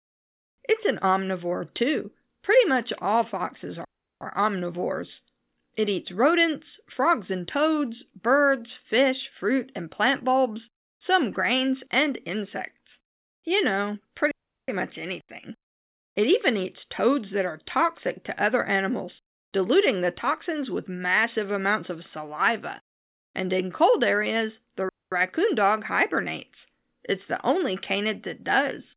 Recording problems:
high frequencies cut off; severe; nothing above 4 kHz
audio cutting out; at 4 s, at 14 s and at 25 s

